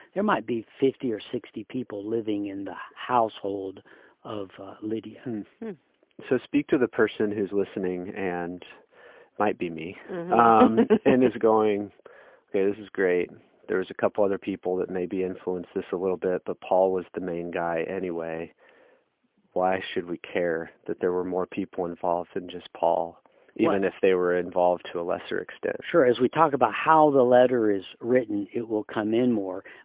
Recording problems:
phone-call audio; poor line; nothing above 3.5 kHz

